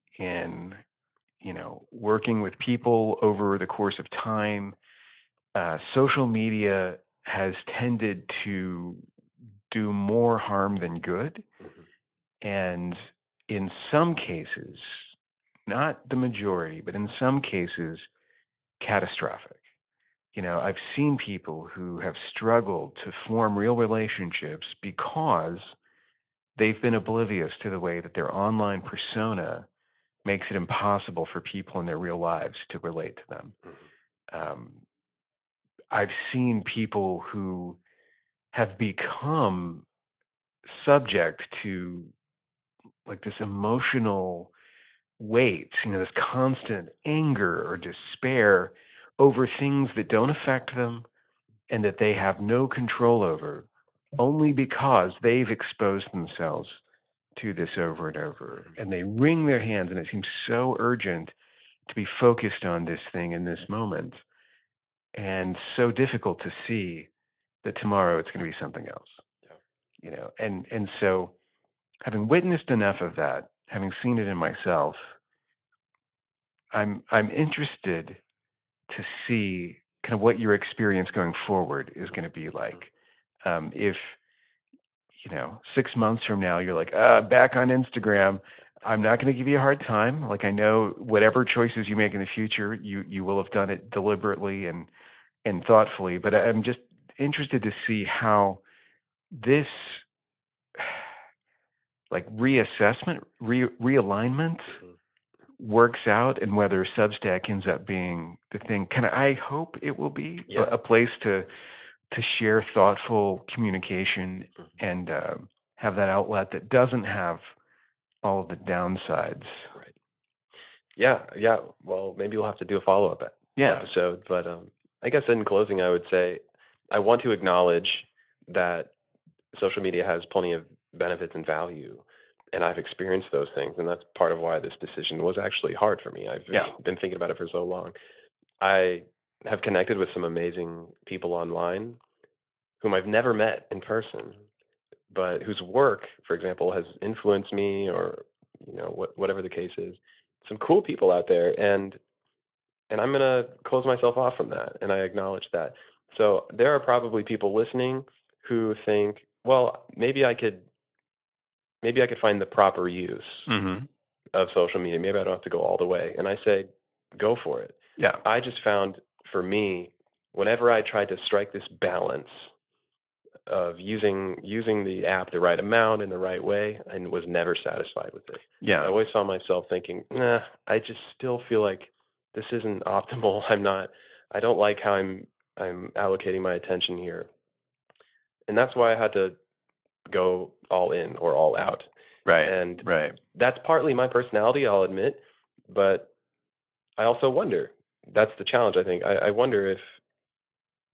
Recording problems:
phone-call audio

